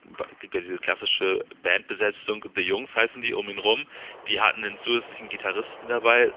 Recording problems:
phone-call audio; nothing above 3.5 kHz
traffic noise; faint; throughout; 20 dB below the speech

